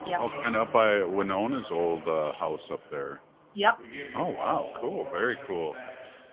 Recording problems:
phone-call audio; poor line; nothing above 3.5 kHz
household noises; noticeable; throughout; 15 dB below the speech
voice in the background; noticeable; throughout; 15 dB below the speech

